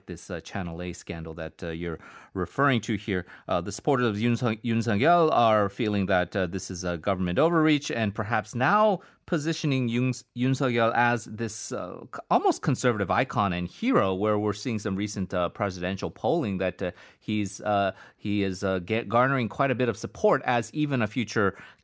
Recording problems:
high frequencies cut off; noticeable; nothing above 8 kHz

